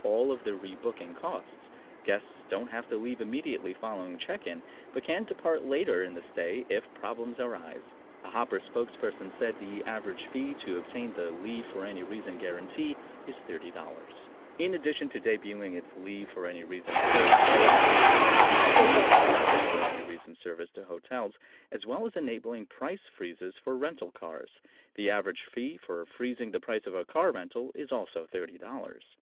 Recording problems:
phone-call audio; nothing above 3.5 kHz
animal sounds; very loud; until 20 s; 15 dB above the speech

